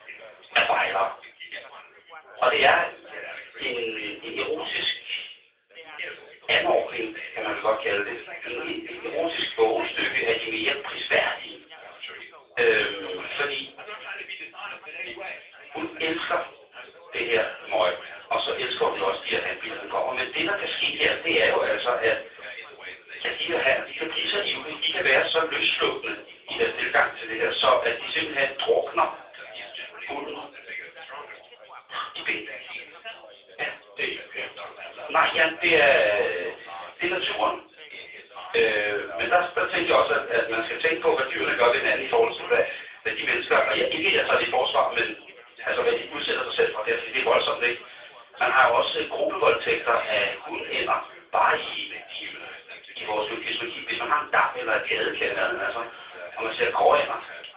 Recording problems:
off-mic speech; far
thin; very; fading below 450 Hz
room echo; slight; dies away in 0.3 s
phone-call audio
background chatter; noticeable; throughout; 4 voices, 15 dB below the speech

